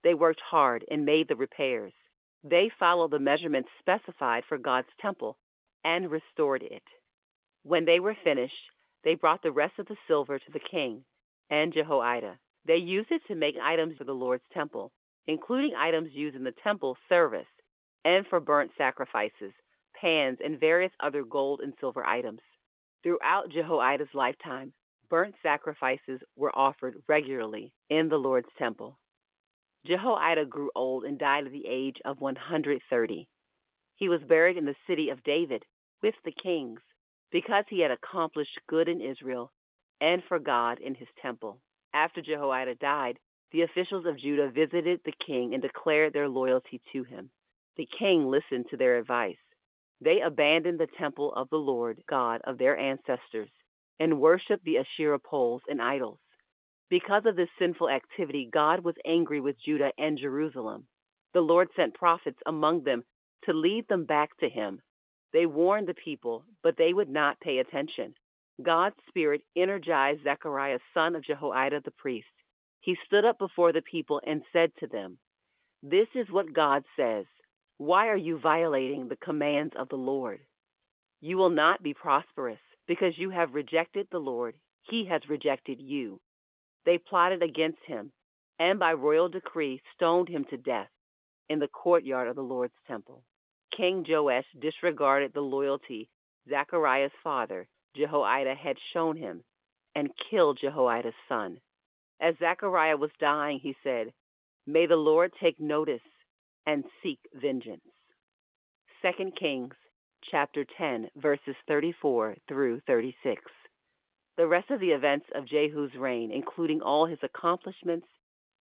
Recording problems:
phone-call audio; nothing above 3.5 kHz

